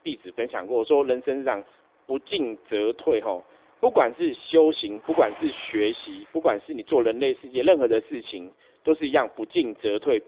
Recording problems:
phone-call audio
traffic noise; faint; throughout; 20 dB below the speech

